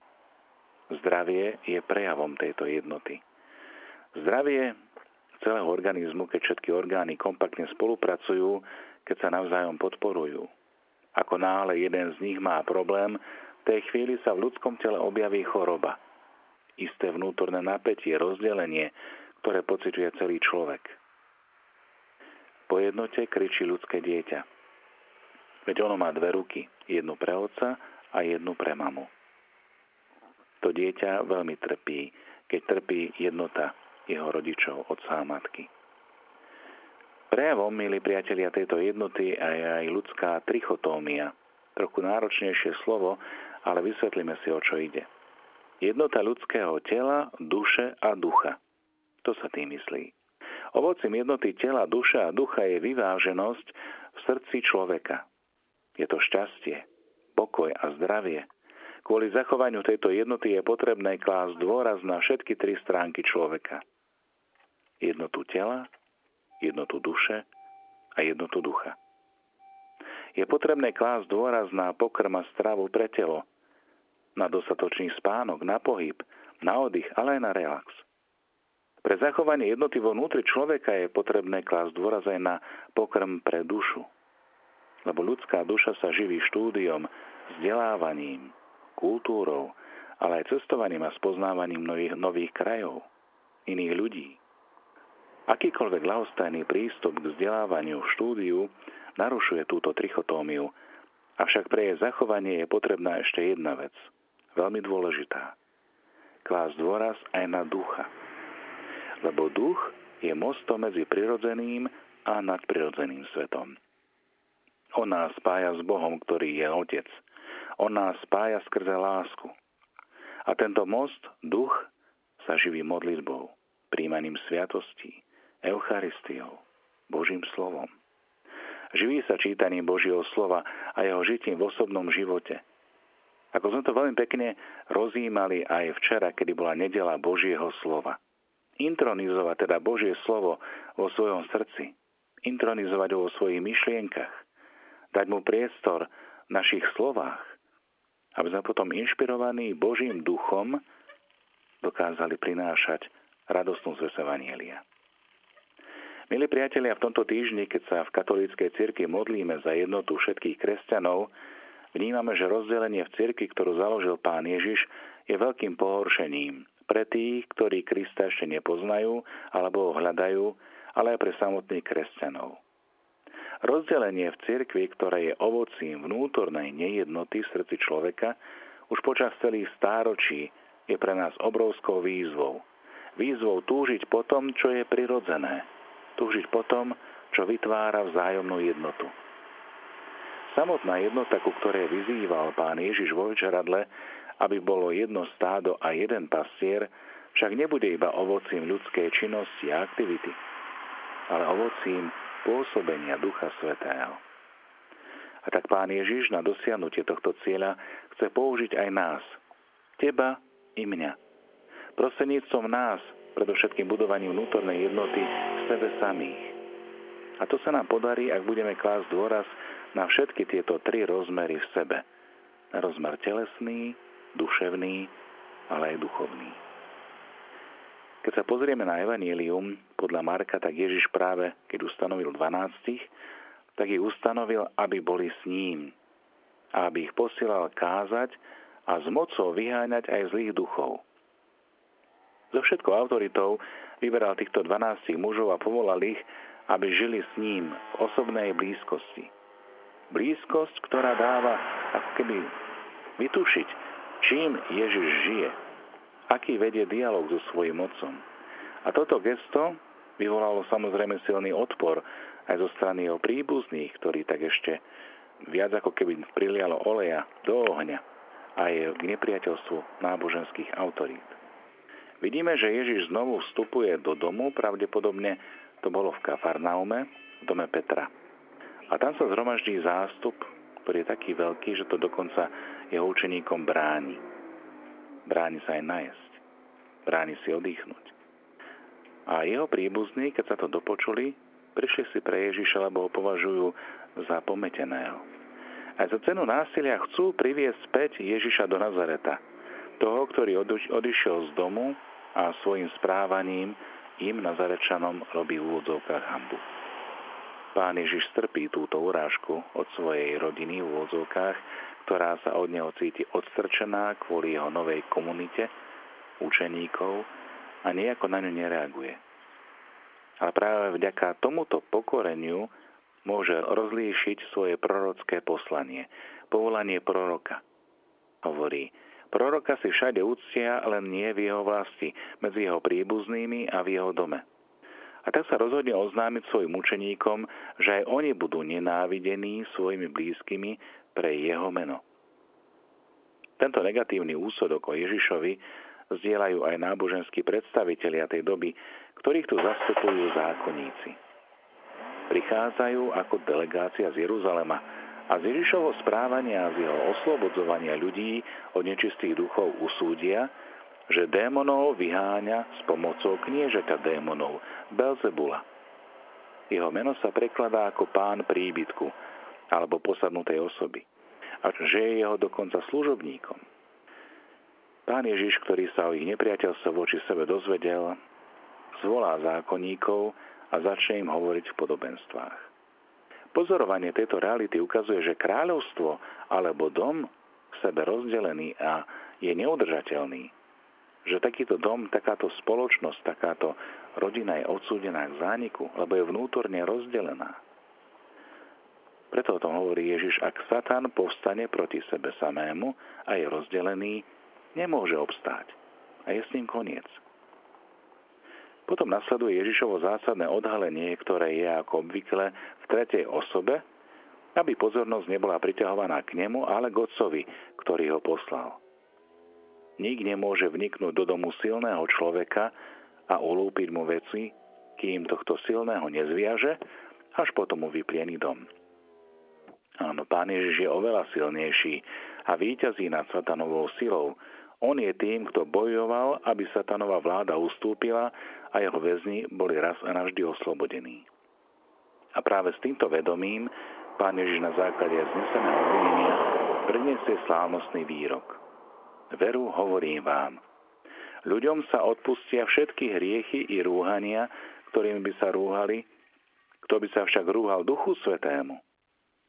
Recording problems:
phone-call audio
traffic noise; noticeable; throughout; 15 dB below the speech

